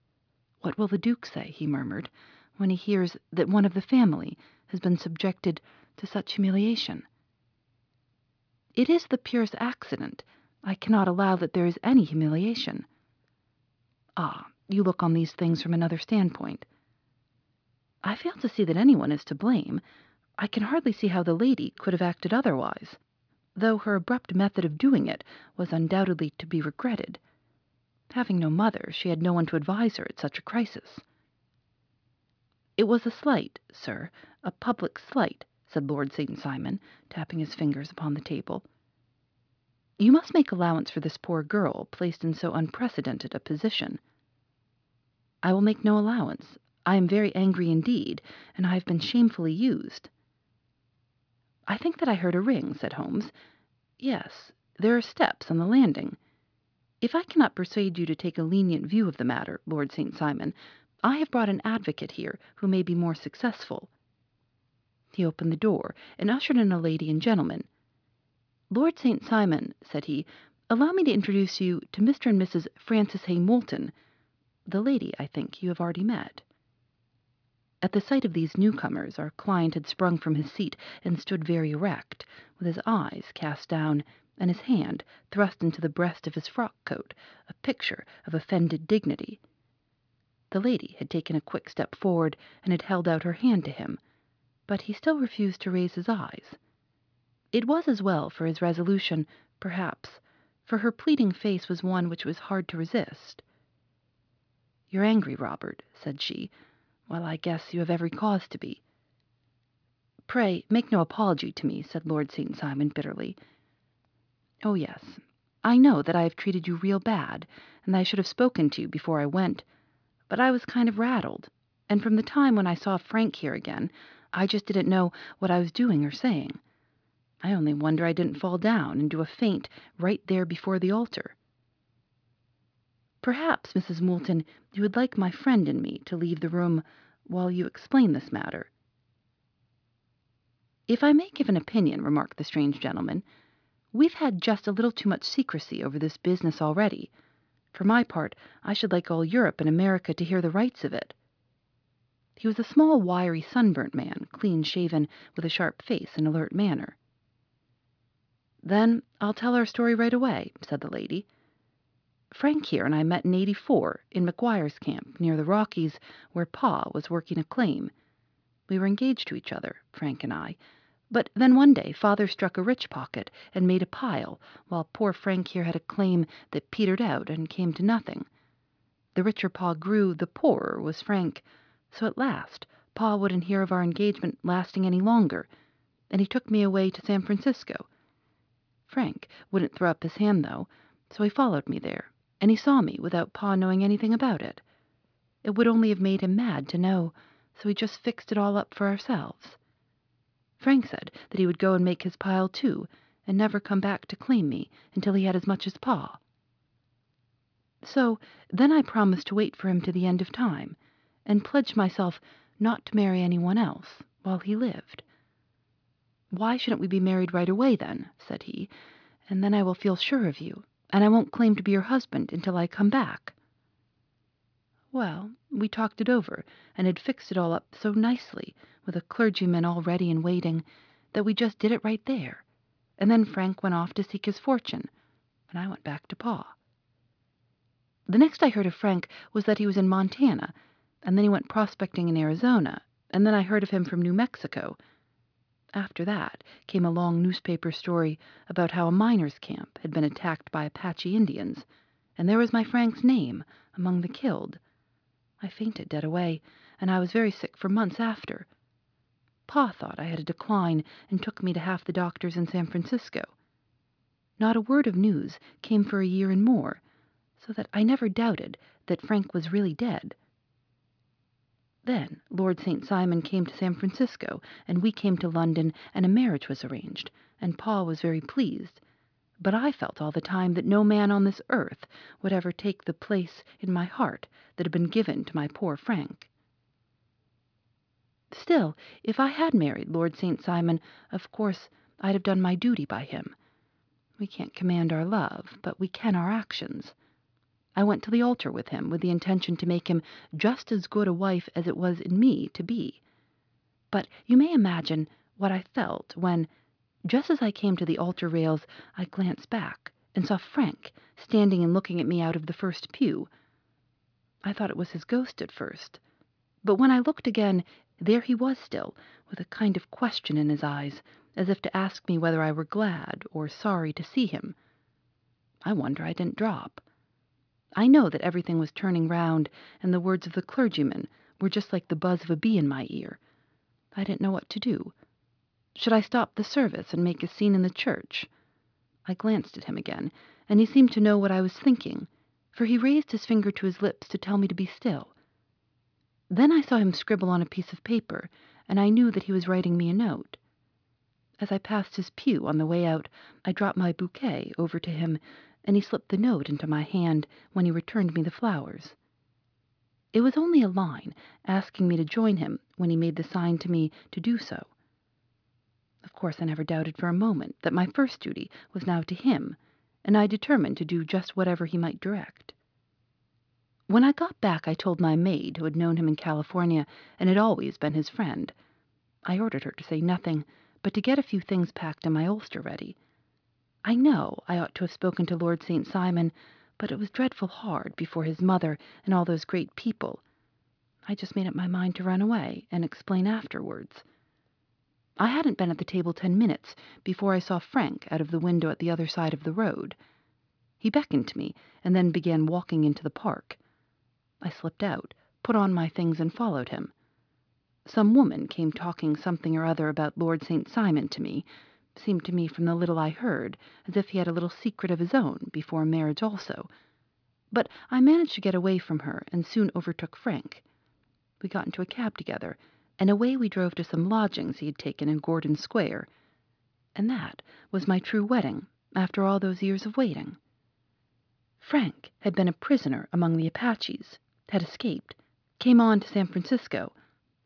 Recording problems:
high frequencies cut off; noticeable; nothing above 5.5 kHz

